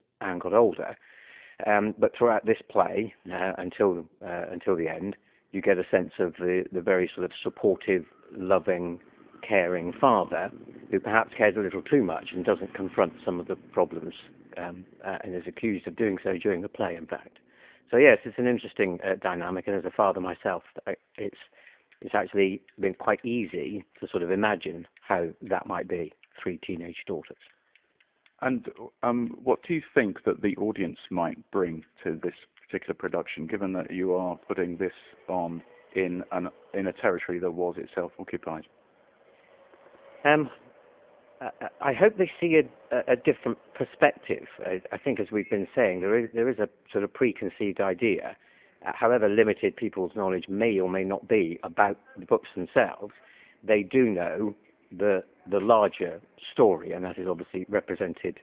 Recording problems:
phone-call audio
traffic noise; faint; throughout; 25 dB below the speech

